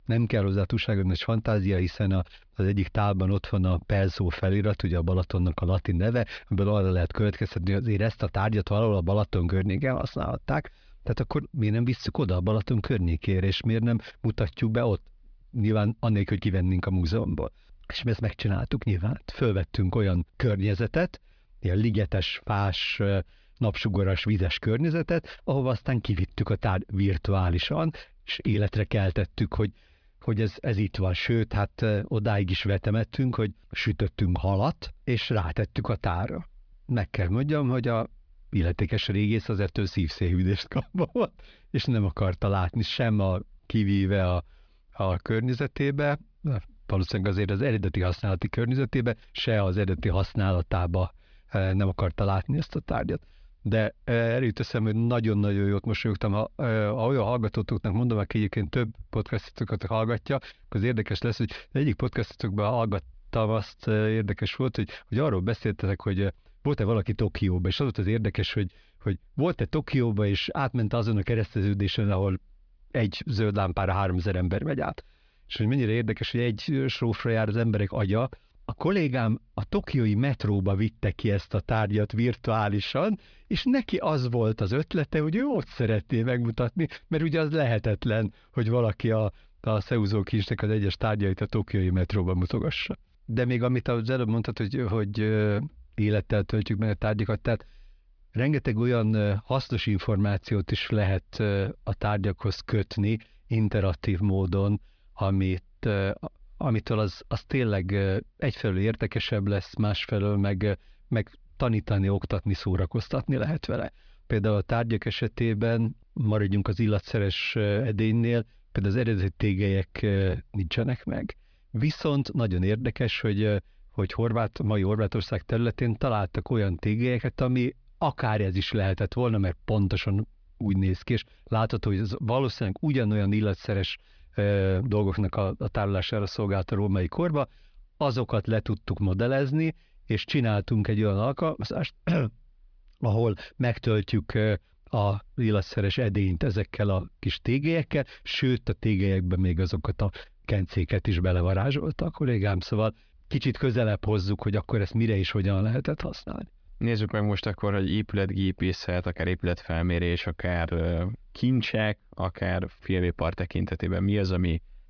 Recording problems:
high frequencies cut off; noticeable; nothing above 5.5 kHz

